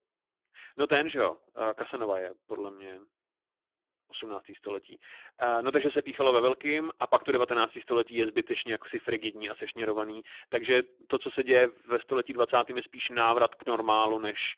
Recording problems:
phone-call audio; poor line; nothing above 3.5 kHz

